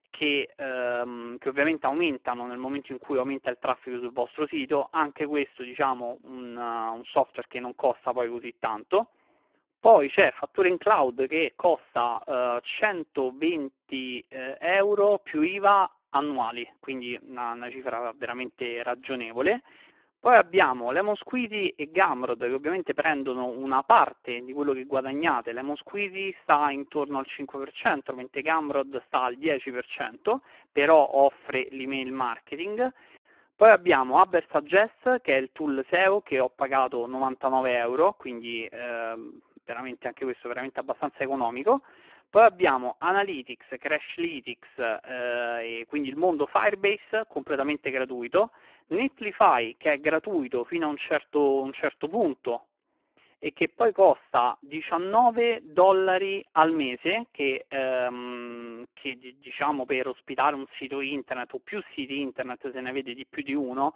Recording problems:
phone-call audio; poor line

